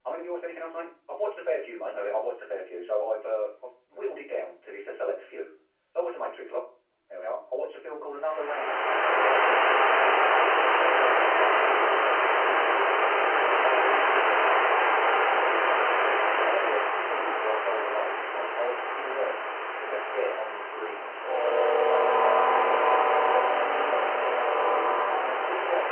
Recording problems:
off-mic speech; far
wrong speed, natural pitch; too fast; 1.5 times normal speed
phone-call audio
room echo; very slight; dies away in 0.3 s
train or aircraft noise; very loud; from 9 s on; 10 dB above the speech

